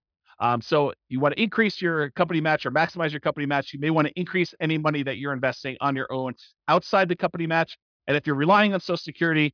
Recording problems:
high frequencies cut off; noticeable; nothing above 5.5 kHz

